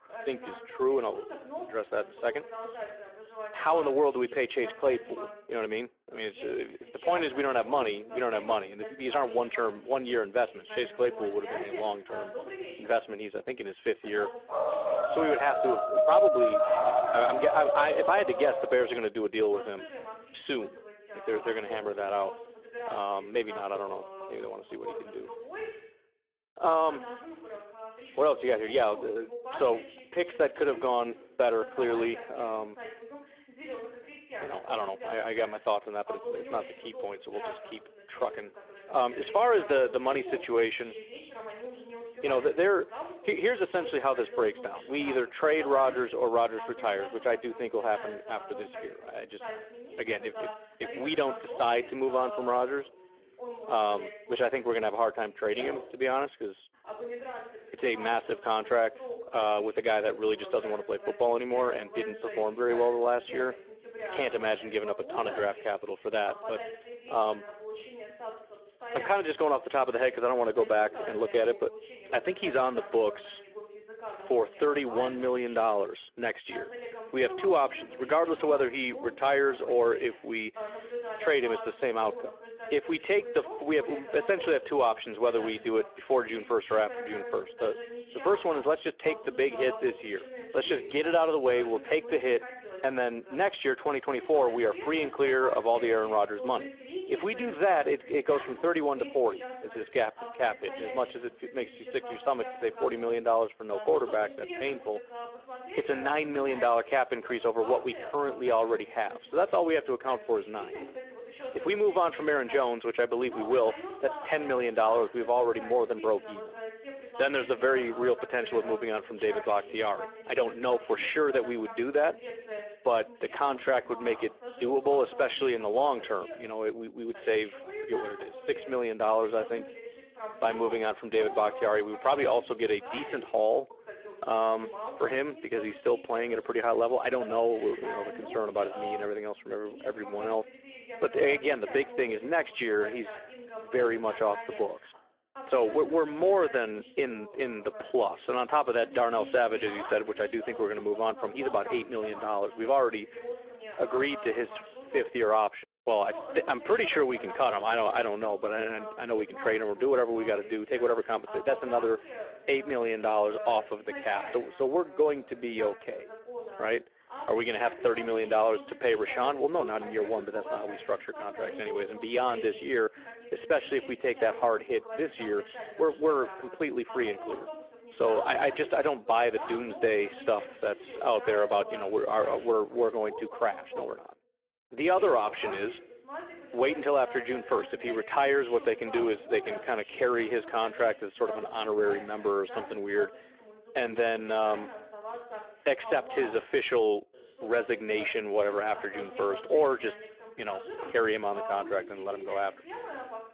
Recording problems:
phone-call audio
voice in the background; noticeable; throughout; 15 dB below the speech
dog barking; loud; from 15 to 19 s; peak 6 dB above the speech

